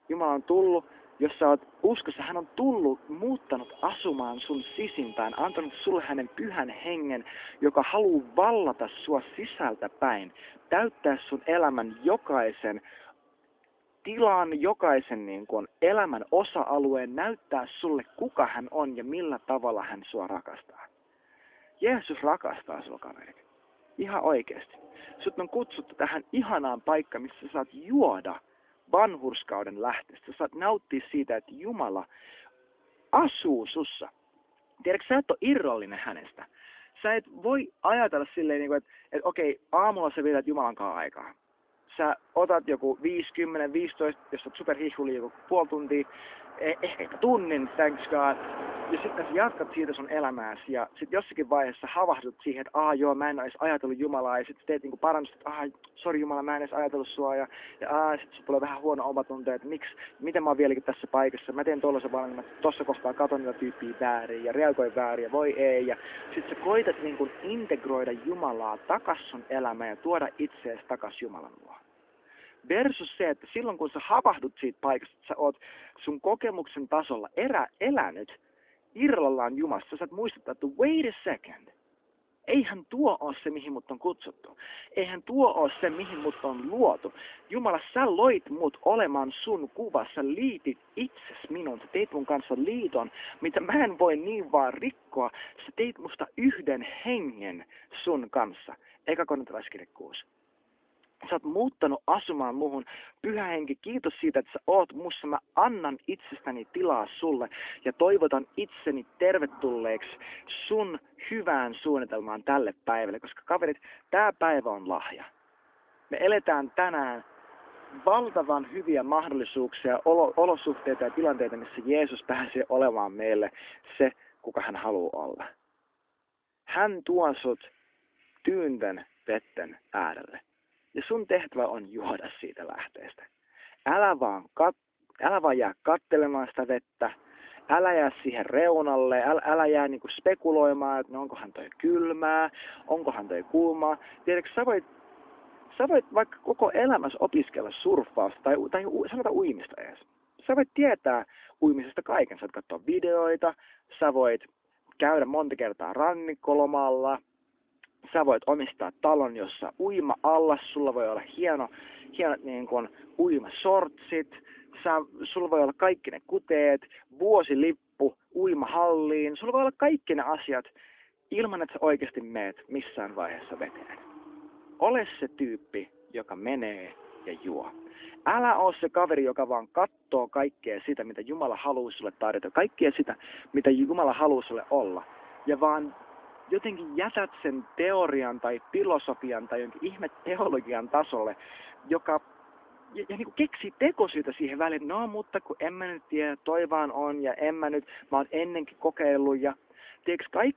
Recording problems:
phone-call audio; nothing above 3.5 kHz
traffic noise; faint; throughout; 20 dB below the speech

